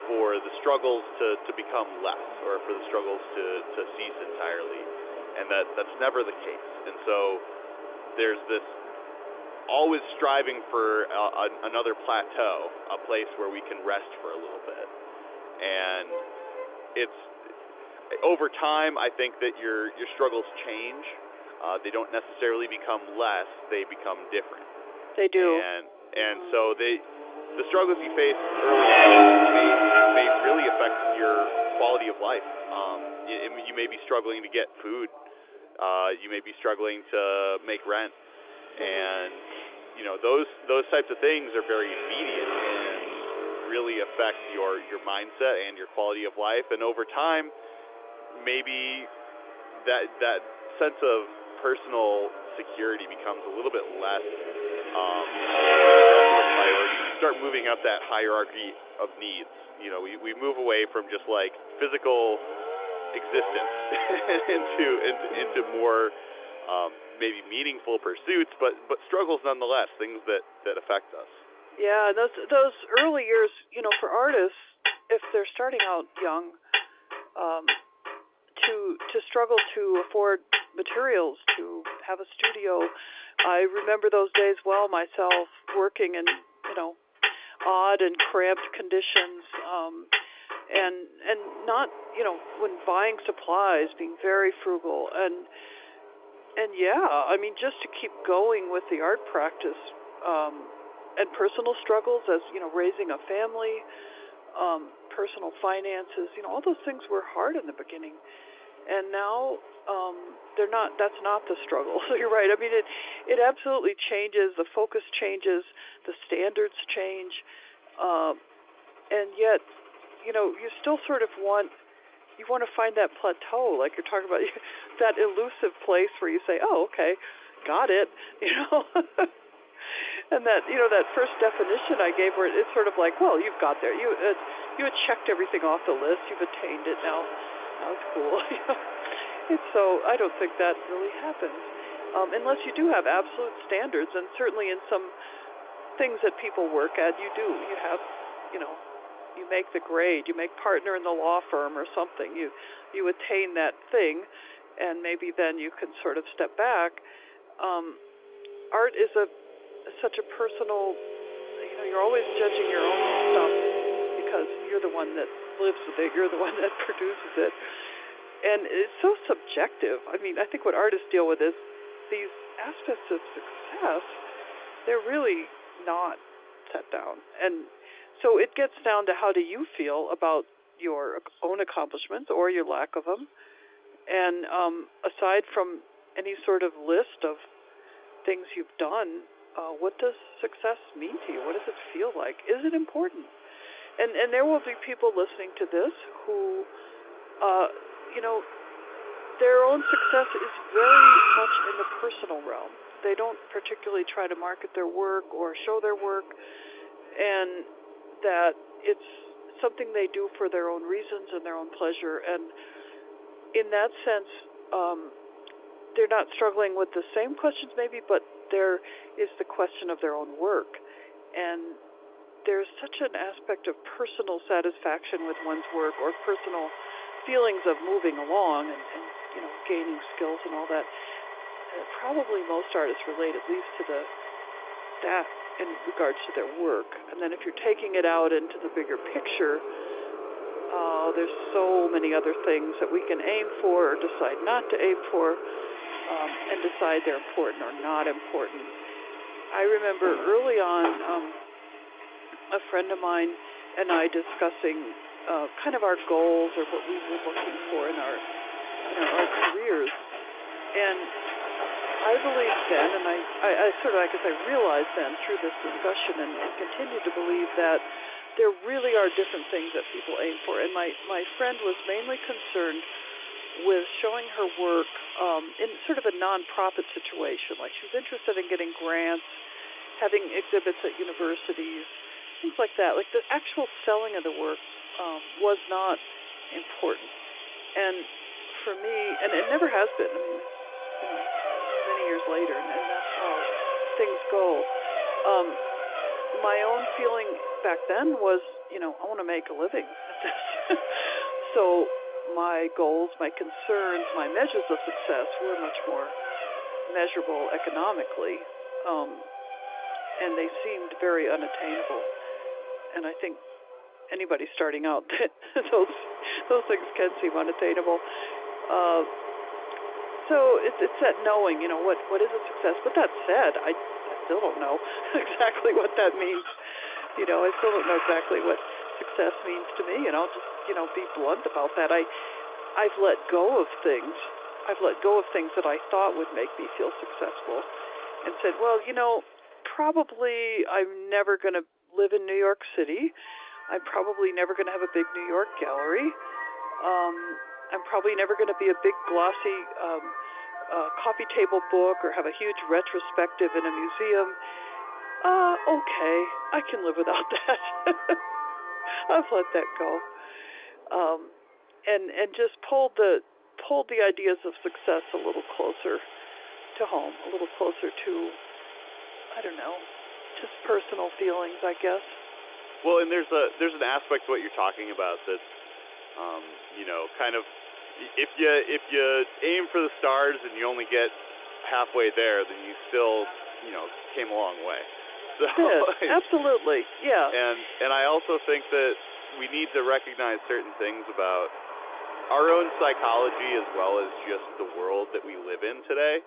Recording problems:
phone-call audio; nothing above 3.5 kHz
traffic noise; loud; throughout; 4 dB below the speech

